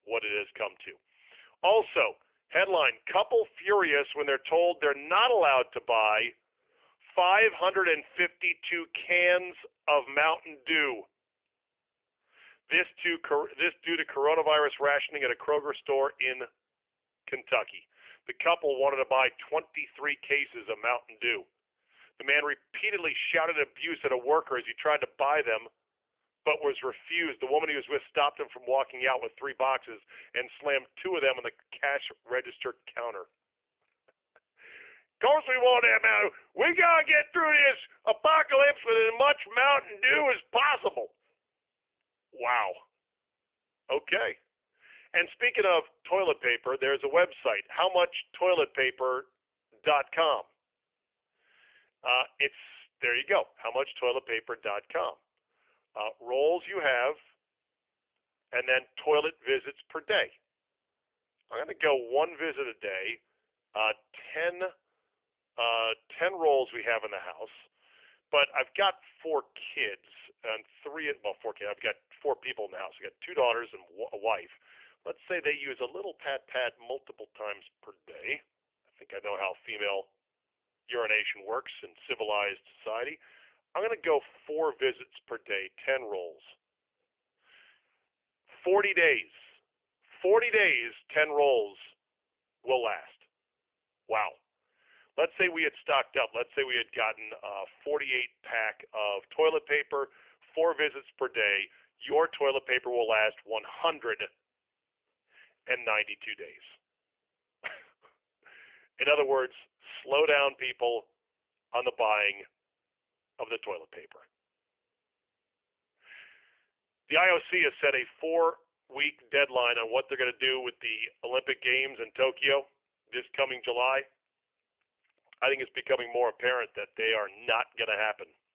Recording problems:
thin; very; fading below 350 Hz
phone-call audio; nothing above 3 kHz

